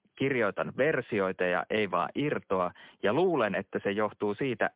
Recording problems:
phone-call audio; poor line

